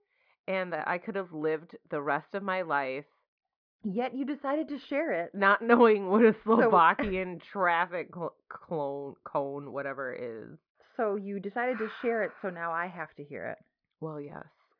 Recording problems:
high frequencies cut off; noticeable; nothing above 5.5 kHz
muffled; very slightly; fading above 1.5 kHz

